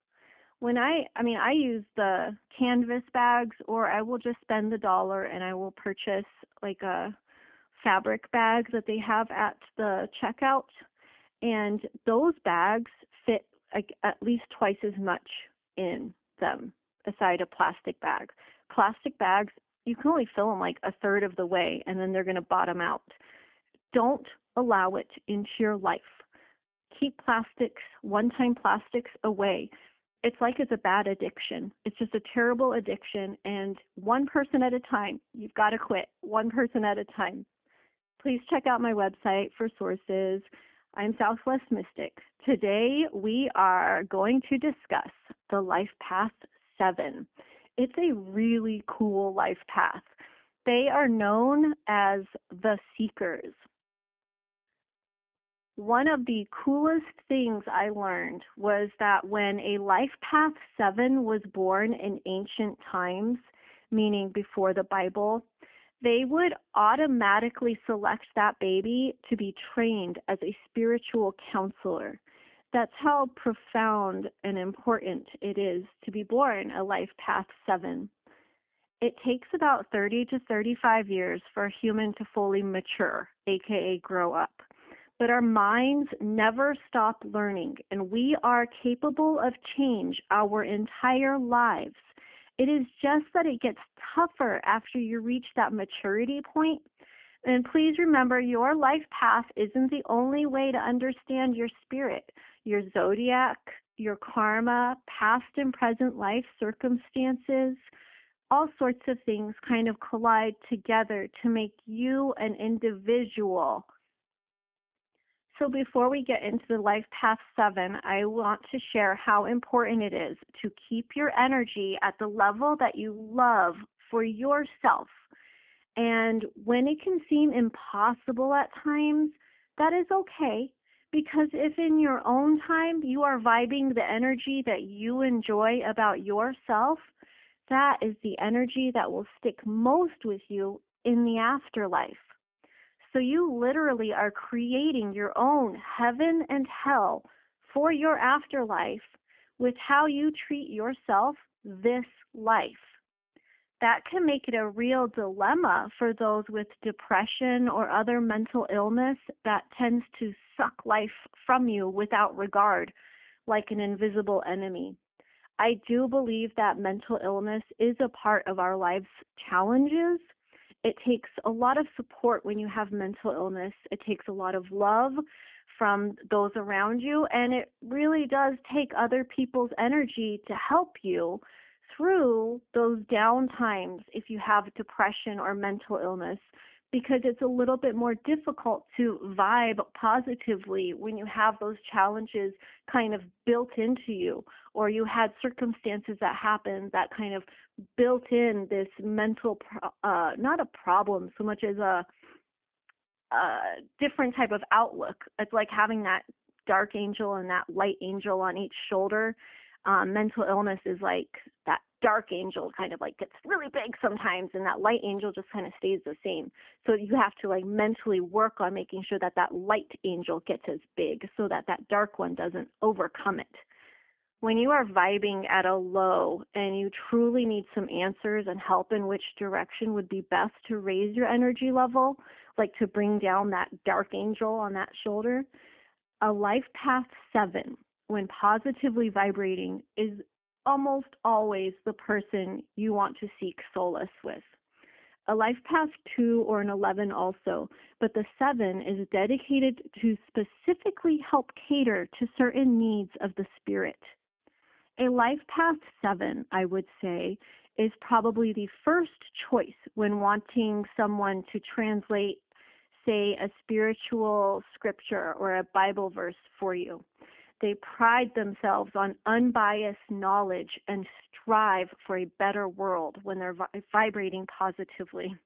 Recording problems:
phone-call audio; nothing above 3 kHz

